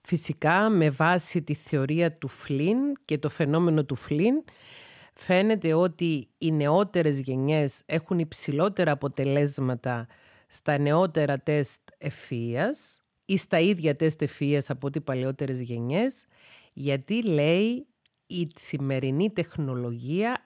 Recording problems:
high frequencies cut off; severe; nothing above 4 kHz

